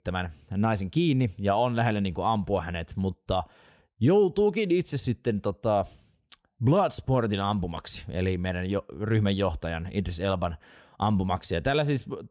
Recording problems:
high frequencies cut off; severe; nothing above 4 kHz

